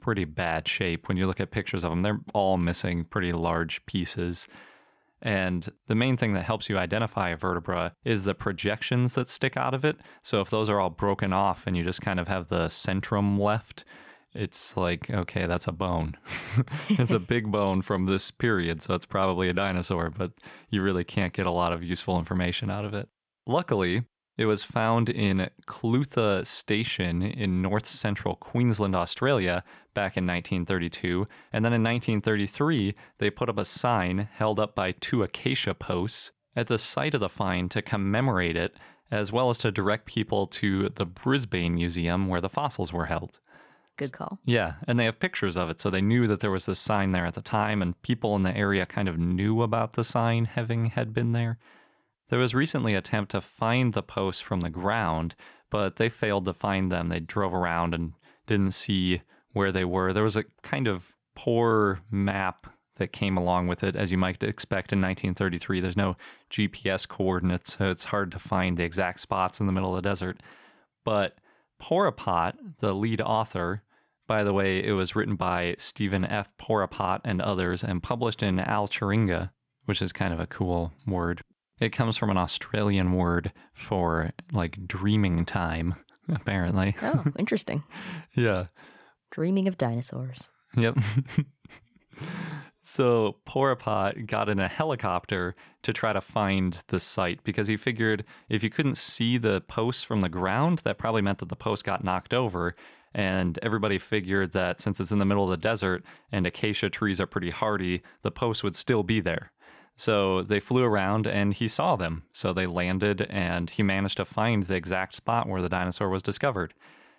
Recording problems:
high frequencies cut off; severe; nothing above 4 kHz

